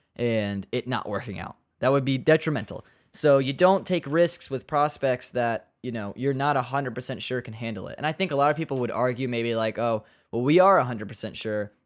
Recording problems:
high frequencies cut off; severe; nothing above 4 kHz

